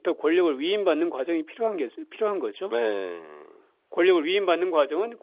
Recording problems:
phone-call audio; nothing above 3.5 kHz

